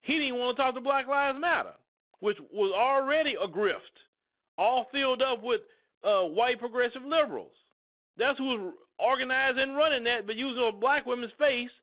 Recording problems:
phone-call audio

